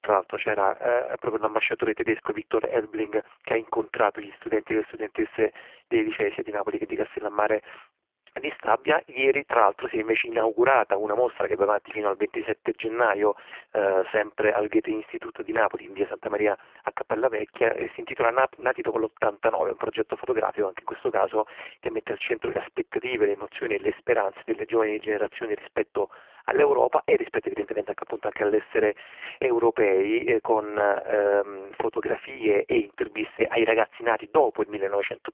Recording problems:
phone-call audio; poor line

